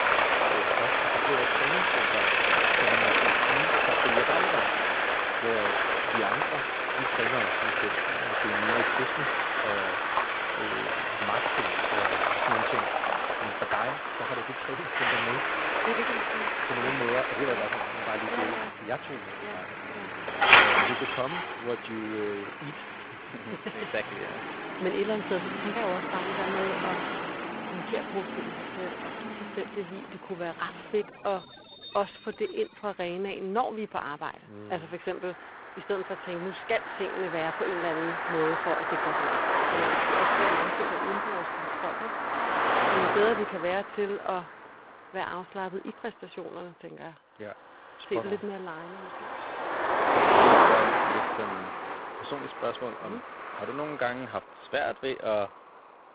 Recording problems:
phone-call audio; poor line; nothing above 4 kHz
traffic noise; very loud; throughout; 8 dB above the speech
footsteps; loud; at 10 s; peak 2 dB above the speech
jangling keys; faint; at 49 s; peak 15 dB below the speech

